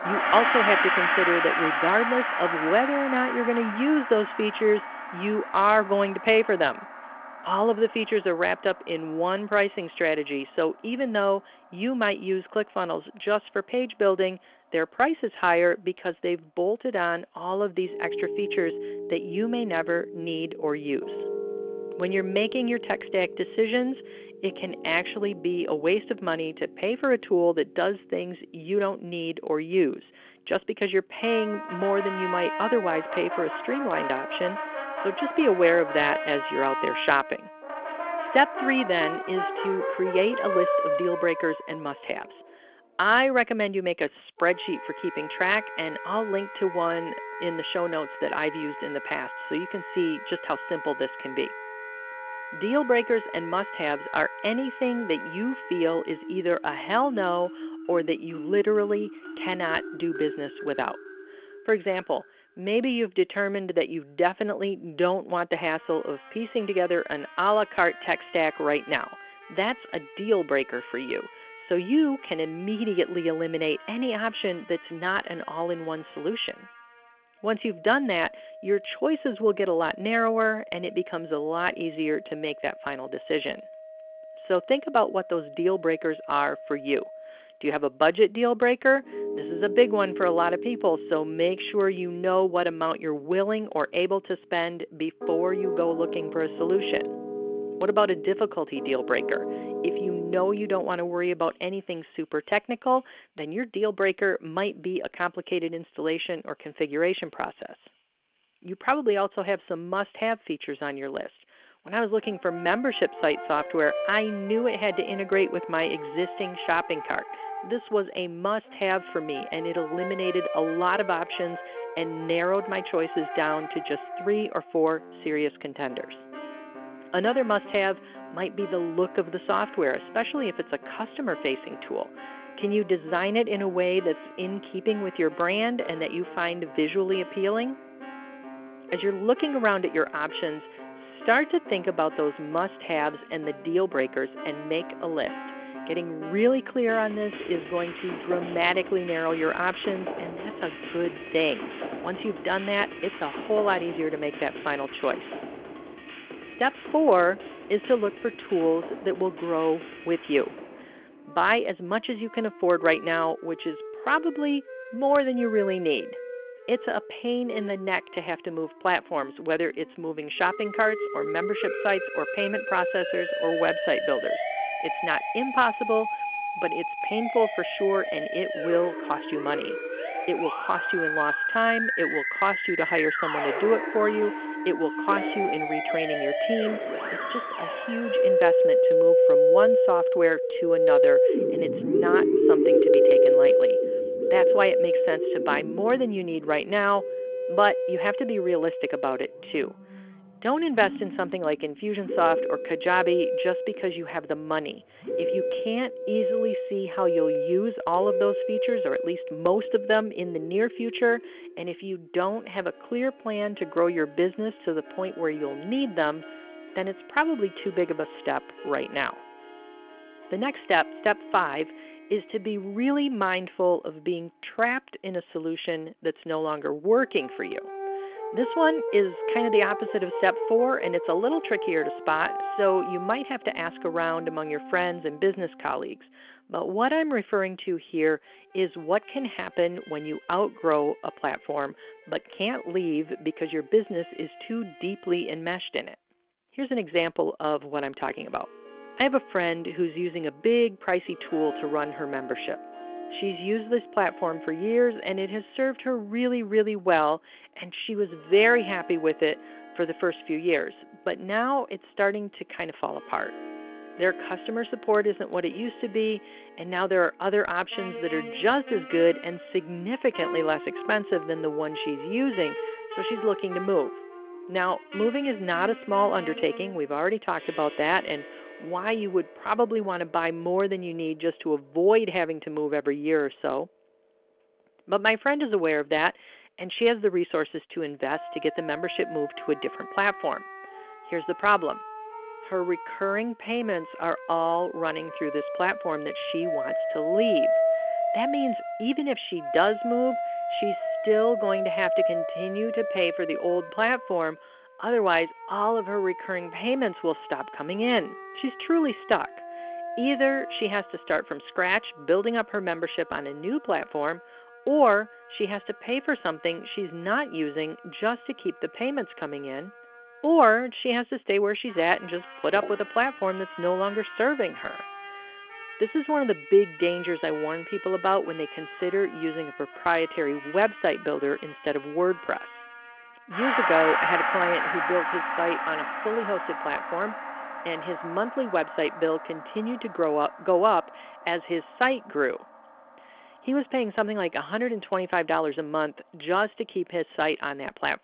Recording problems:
phone-call audio
background music; loud; throughout; 3 dB below the speech

